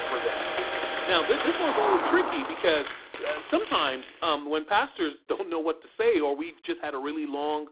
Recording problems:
phone-call audio; poor line; nothing above 3.5 kHz
traffic noise; loud; until 2.5 s; 2 dB below the speech
footsteps; noticeable; until 4 s; peak 7 dB below the speech

